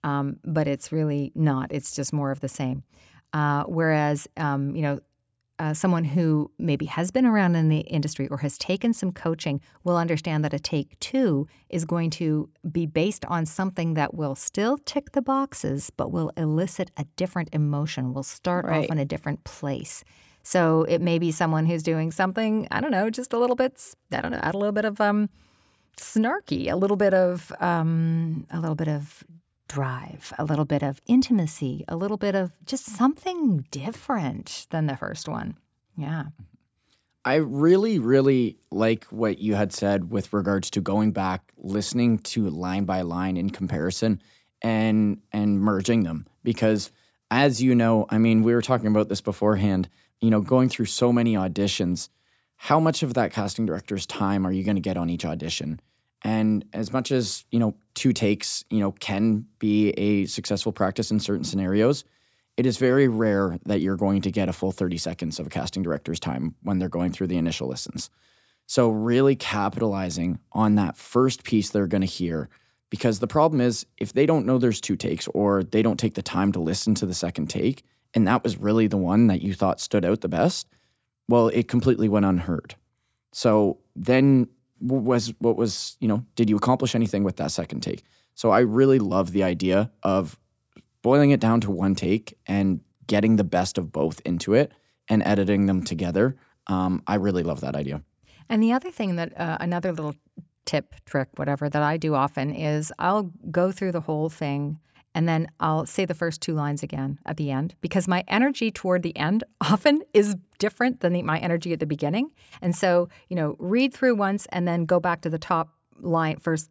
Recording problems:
high frequencies cut off; noticeable; nothing above 8 kHz

